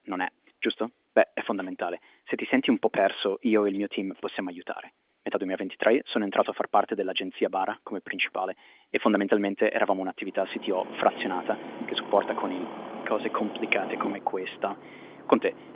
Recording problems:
phone-call audio; nothing above 3.5 kHz
traffic noise; noticeable; from 11 s on; 10 dB below the speech

